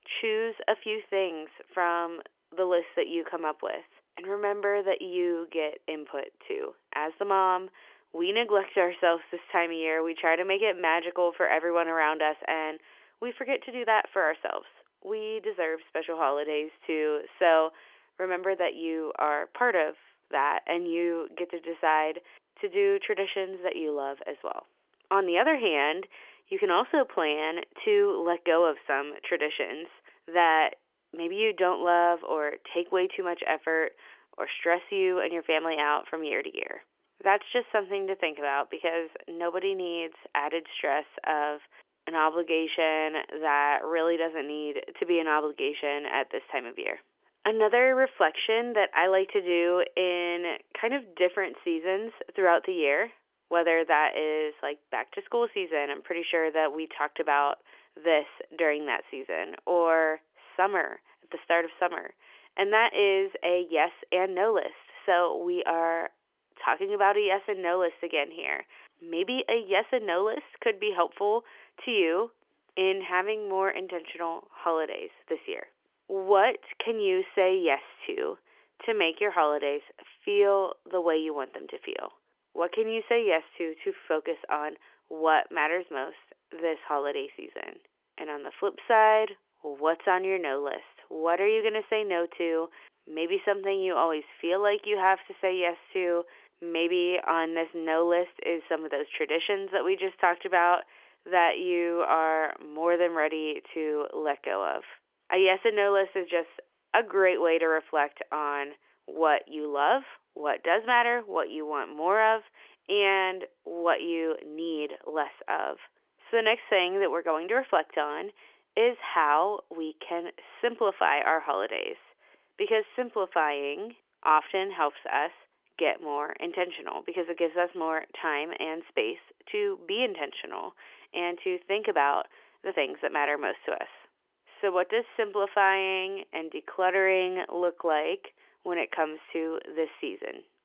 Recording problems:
phone-call audio; nothing above 3.5 kHz

